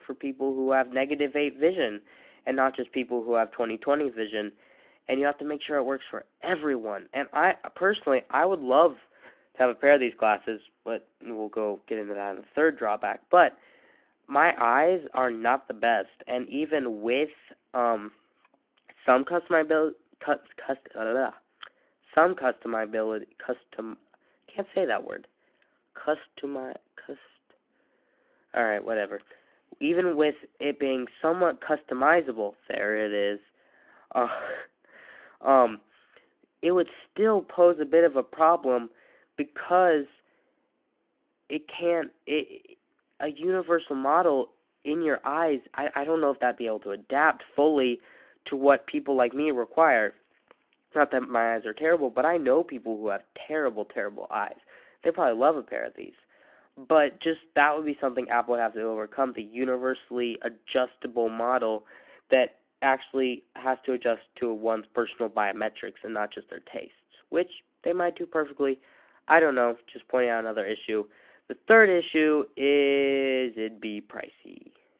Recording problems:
phone-call audio

